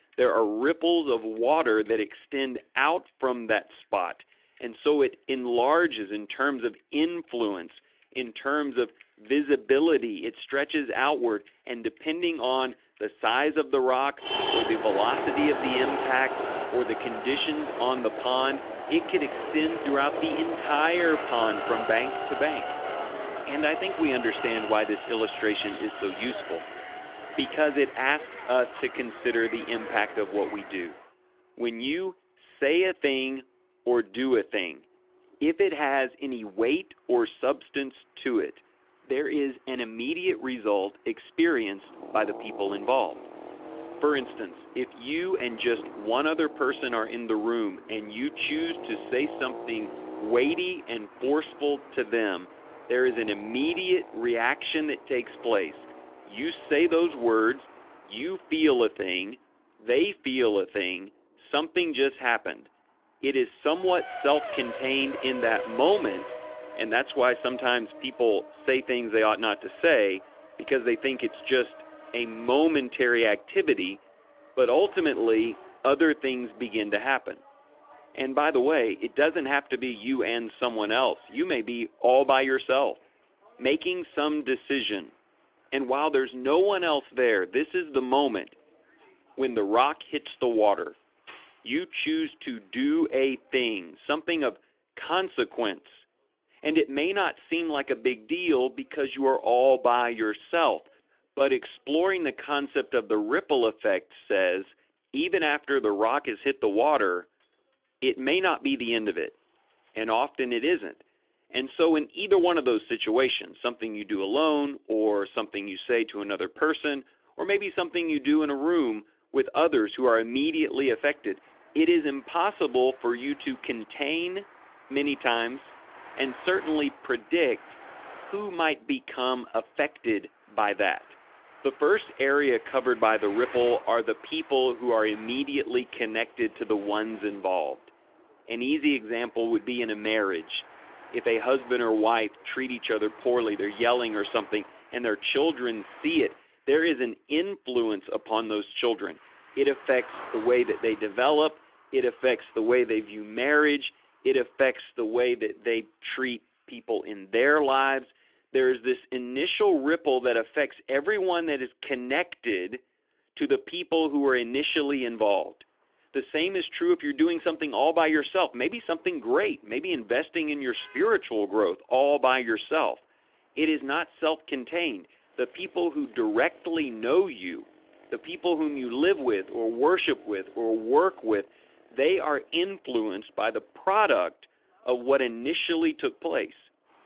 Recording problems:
phone-call audio; nothing above 3.5 kHz
traffic noise; noticeable; throughout; 10 dB below the speech

